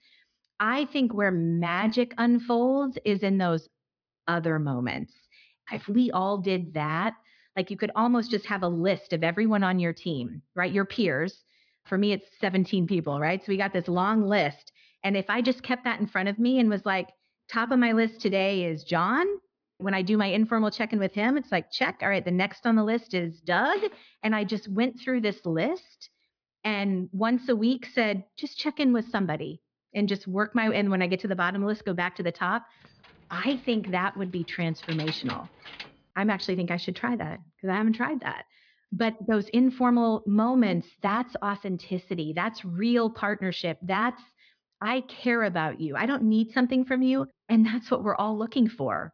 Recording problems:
high frequencies cut off; noticeable; nothing above 5.5 kHz
jangling keys; noticeable; from 33 to 36 s; peak 9 dB below the speech

